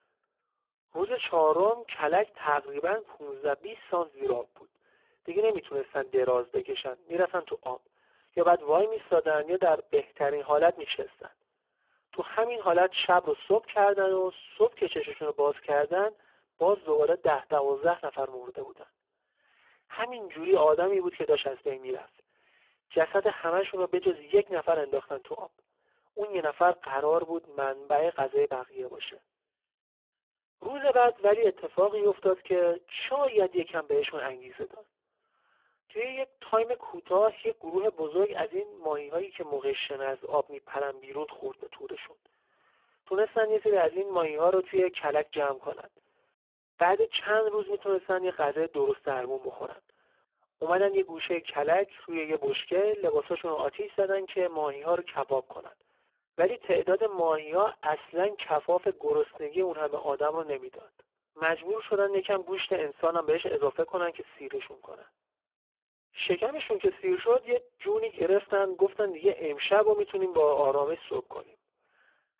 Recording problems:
phone-call audio; poor line

